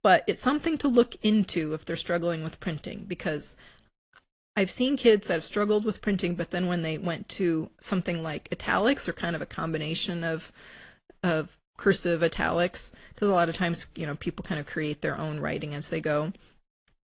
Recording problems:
high frequencies cut off; severe; nothing above 4 kHz
garbled, watery; slightly

